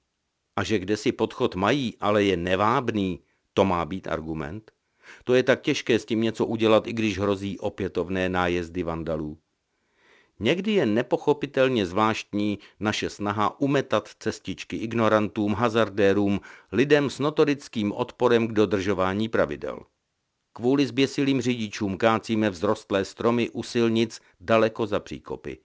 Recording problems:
high frequencies cut off; noticeable; nothing above 8 kHz

